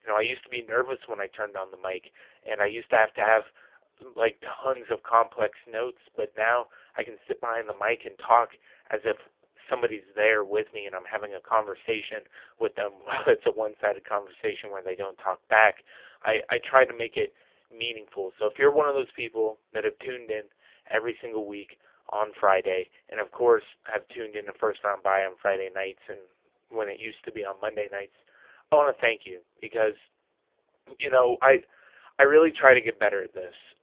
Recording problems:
phone-call audio; poor line; nothing above 3.5 kHz

